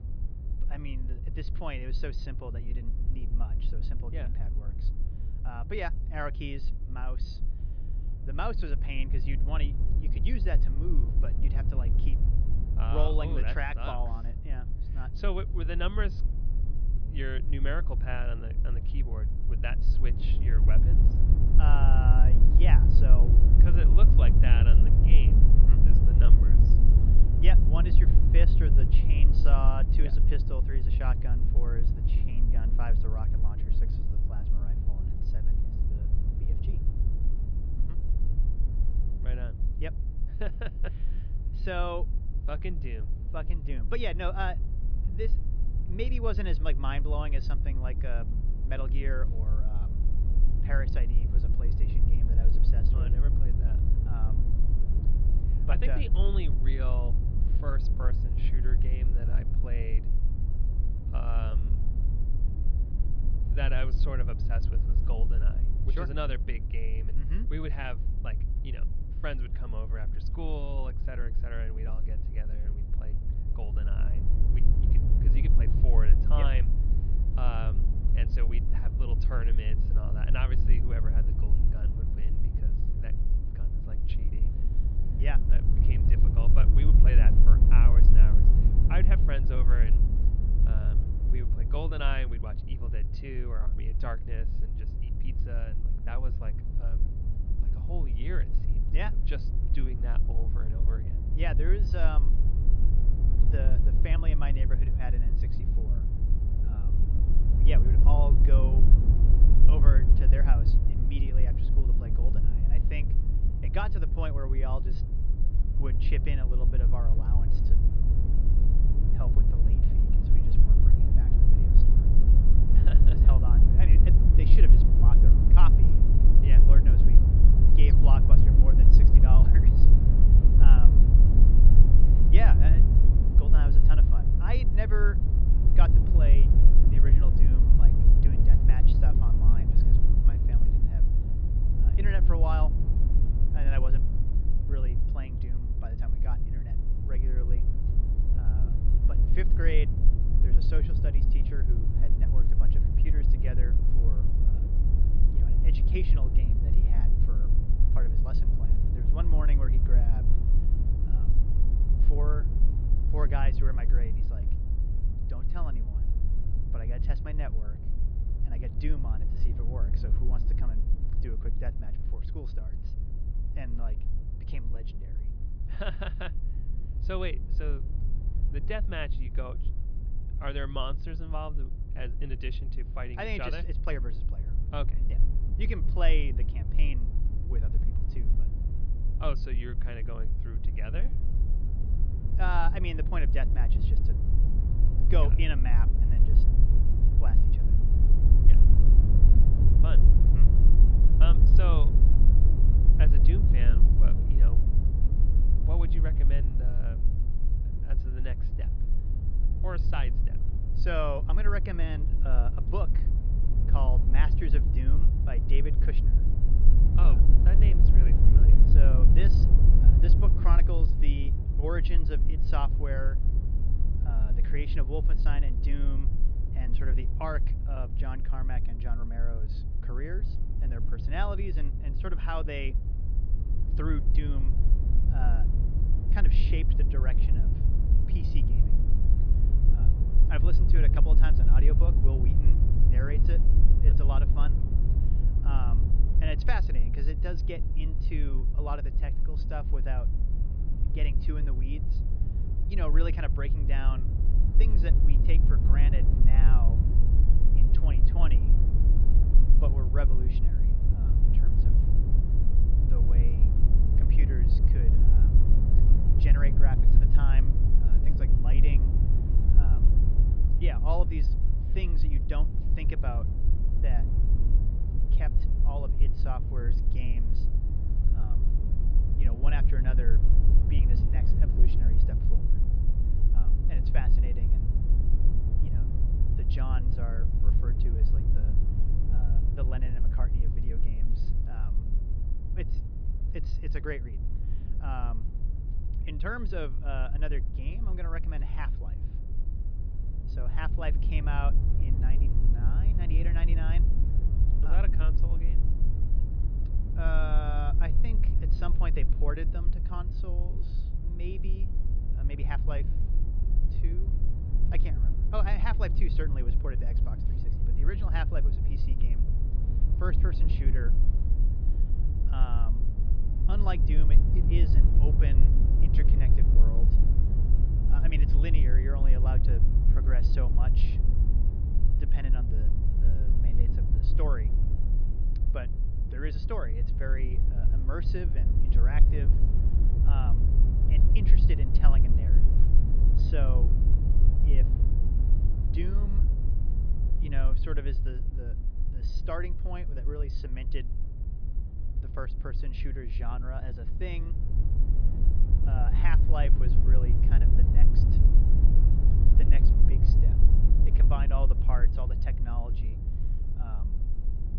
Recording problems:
high frequencies cut off; noticeable; nothing above 5.5 kHz
low rumble; loud; throughout; 4 dB below the speech

